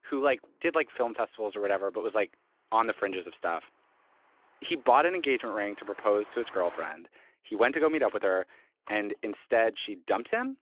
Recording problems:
phone-call audio
traffic noise; faint; throughout; 25 dB below the speech

